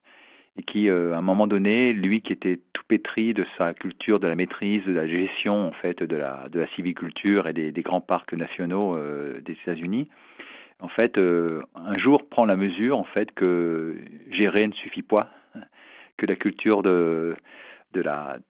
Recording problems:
phone-call audio

